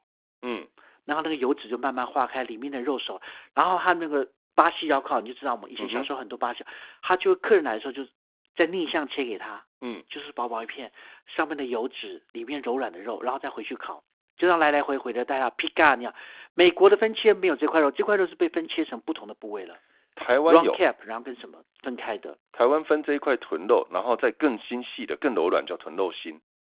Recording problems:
phone-call audio

